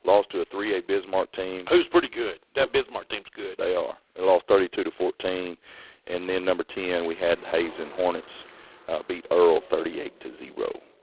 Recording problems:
phone-call audio; poor line; nothing above 4 kHz
traffic noise; faint; from 7 s on; 20 dB below the speech

